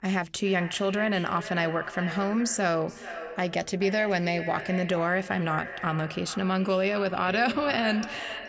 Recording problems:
echo of what is said; strong; throughout; 420 ms later, 10 dB below the speech
high frequencies cut off; noticeable; nothing above 8 kHz

